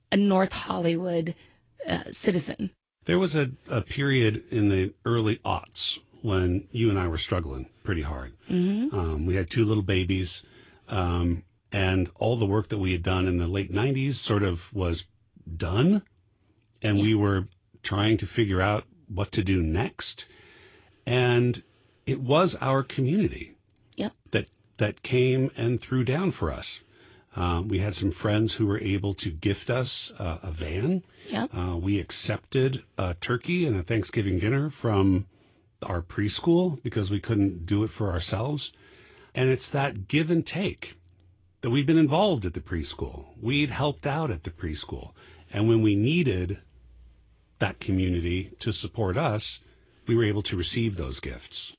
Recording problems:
high frequencies cut off; severe; nothing above 4 kHz
garbled, watery; slightly

